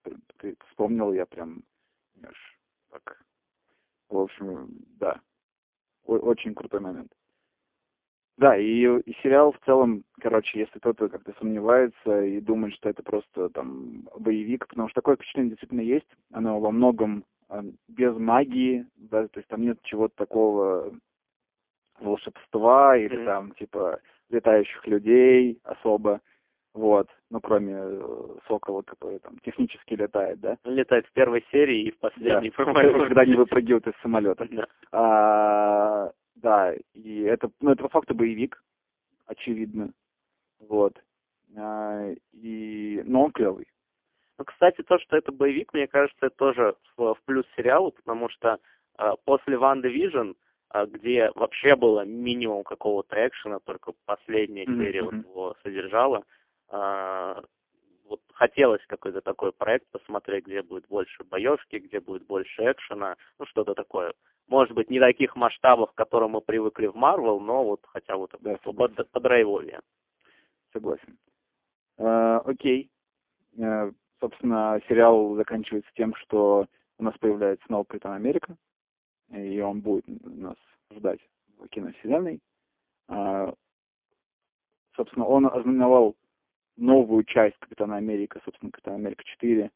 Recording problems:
phone-call audio; poor line; nothing above 3.5 kHz

